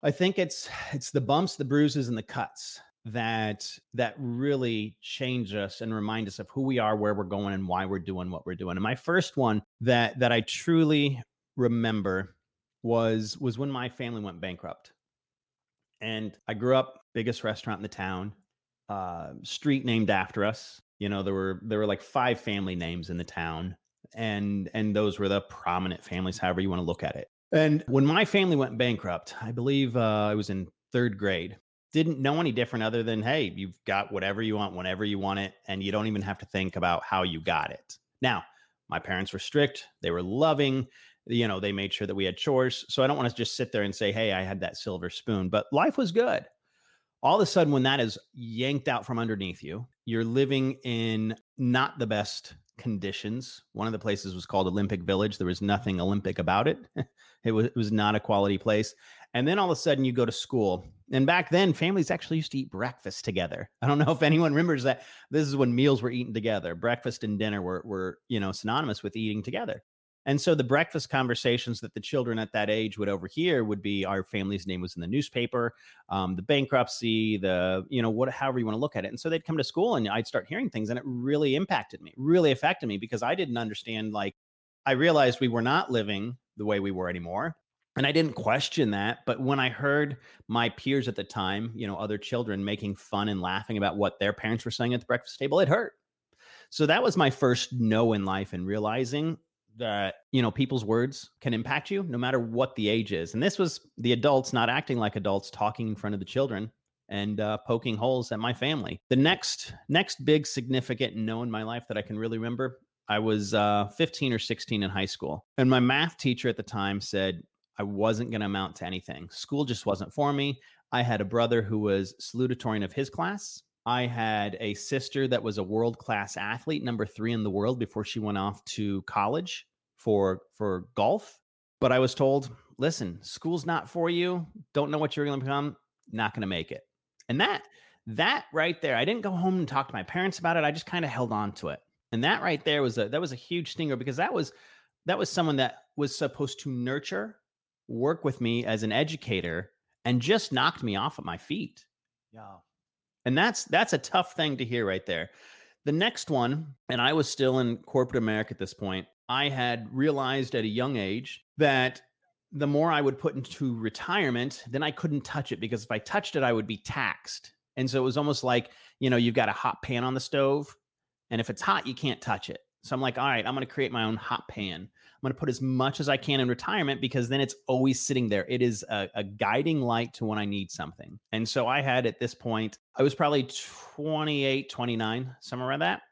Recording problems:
high frequencies cut off; noticeable; nothing above 8 kHz

